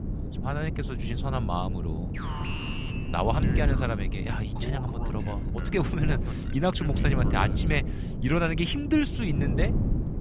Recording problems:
high frequencies cut off; severe; nothing above 4 kHz
wind noise on the microphone; heavy; 8 dB below the speech
alarm; noticeable; from 2 to 7.5 s; peak 6 dB below the speech

